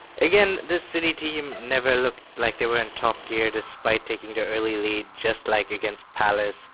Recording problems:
phone-call audio; poor line; nothing above 4 kHz
traffic noise; faint; throughout; 20 dB below the speech

